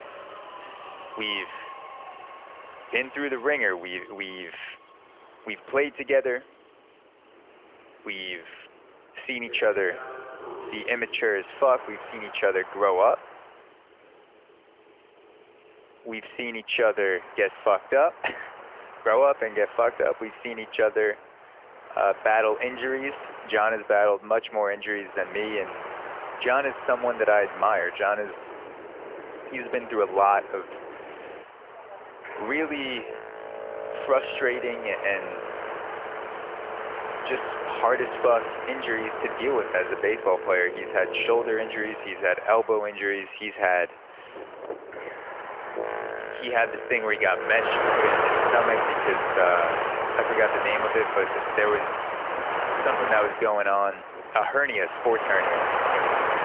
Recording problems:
phone-call audio; nothing above 3 kHz
train or aircraft noise; loud; throughout; 5 dB below the speech

